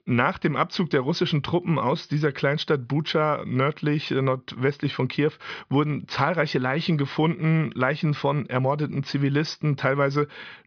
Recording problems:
high frequencies cut off; noticeable; nothing above 5.5 kHz

